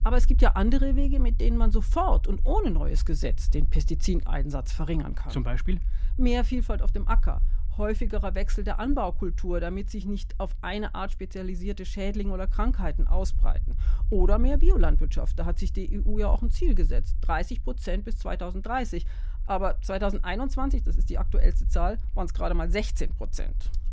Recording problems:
high frequencies cut off; noticeable; nothing above 8 kHz
low rumble; faint; throughout; 20 dB below the speech

